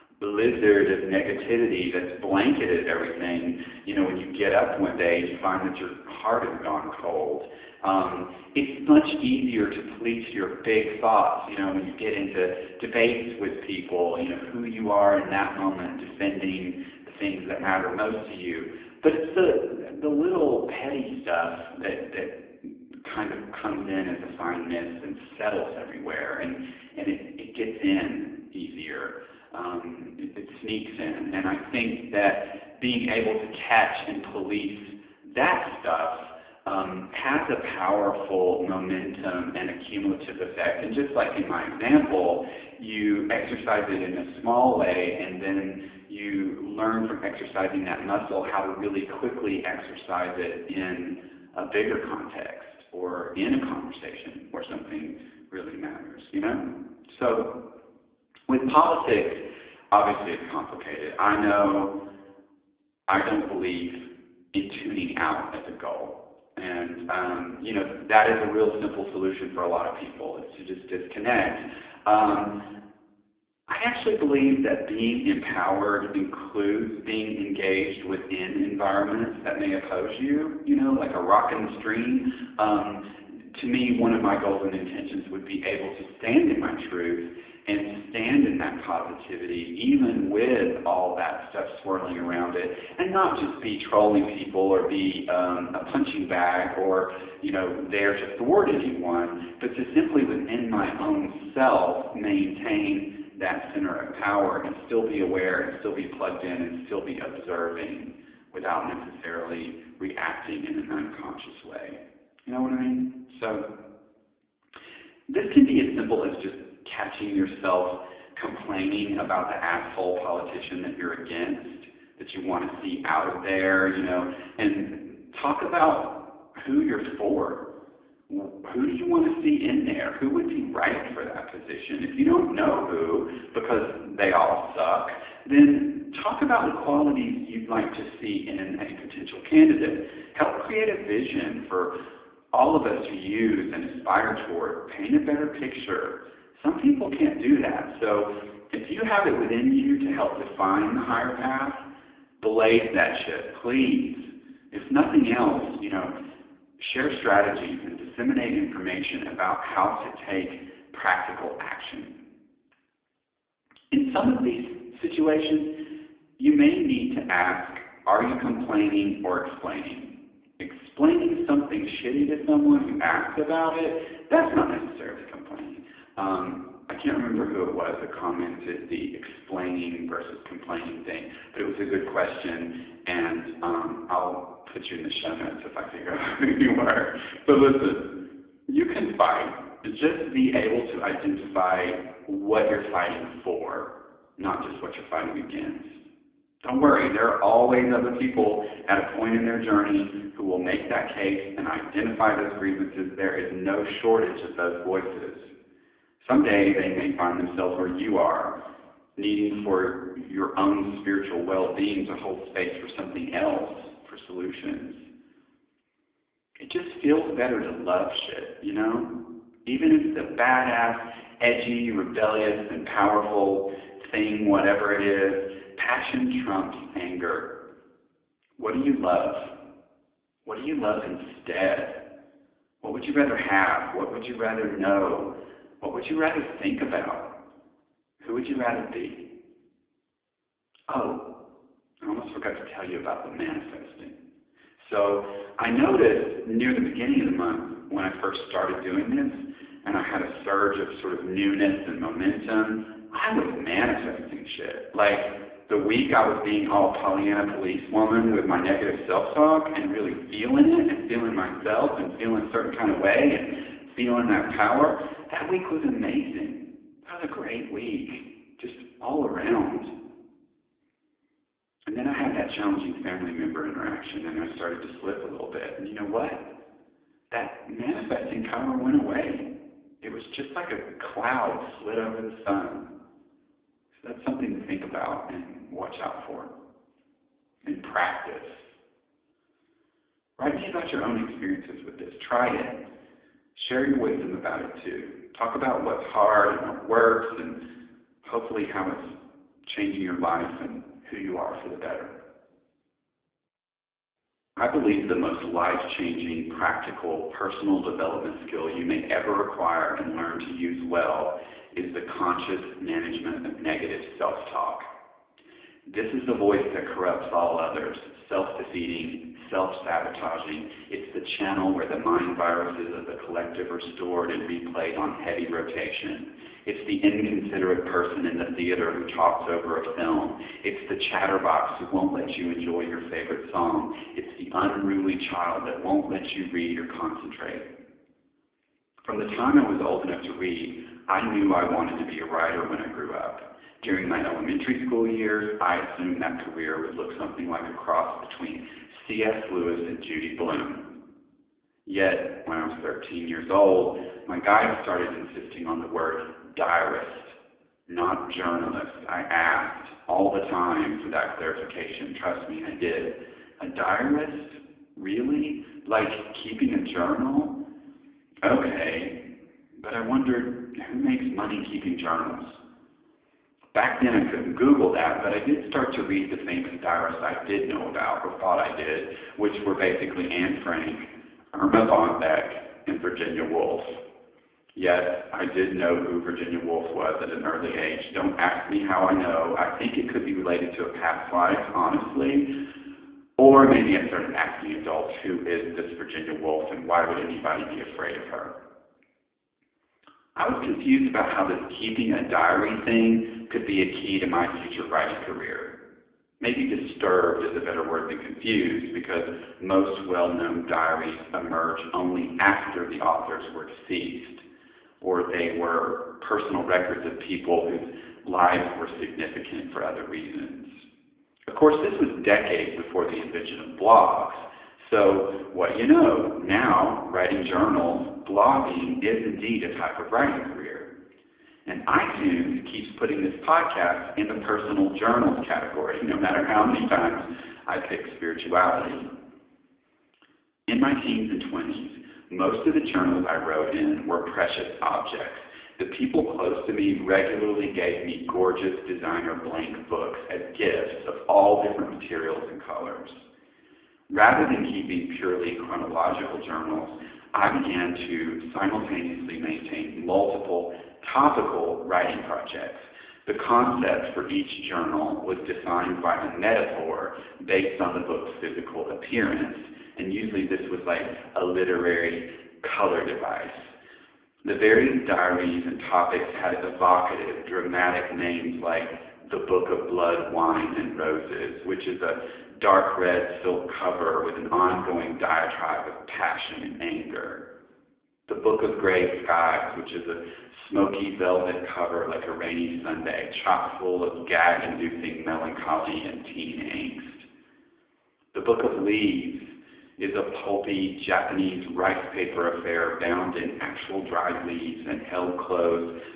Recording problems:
phone-call audio; poor line
room echo; slight; dies away in 0.8 s
off-mic speech; somewhat distant

